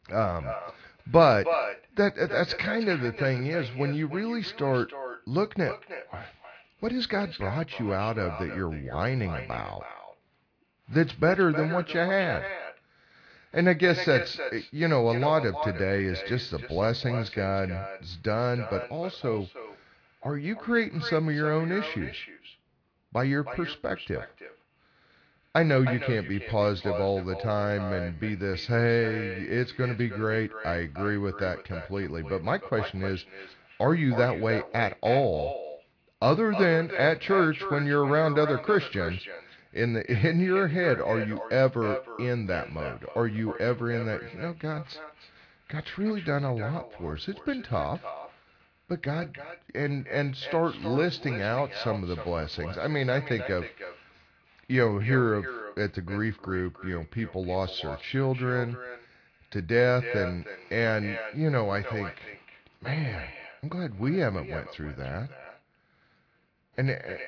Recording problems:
echo of what is said; strong; throughout; 310 ms later, 10 dB below the speech
high frequencies cut off; noticeable; nothing above 5 kHz
garbled, watery; slightly

